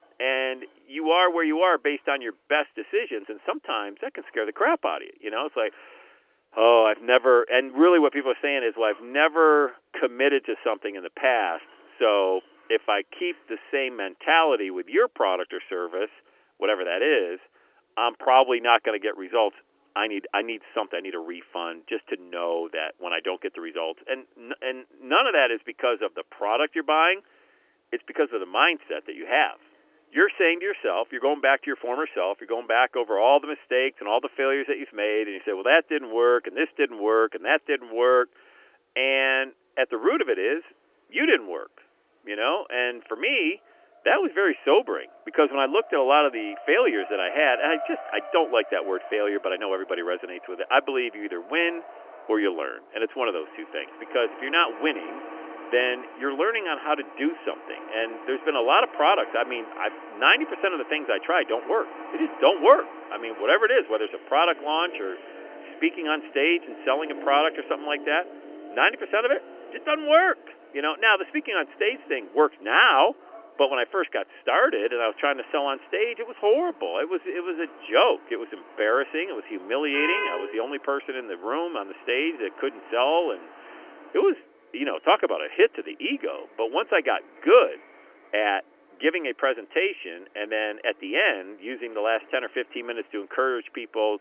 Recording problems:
phone-call audio; nothing above 3 kHz
traffic noise; noticeable; throughout; 15 dB below the speech

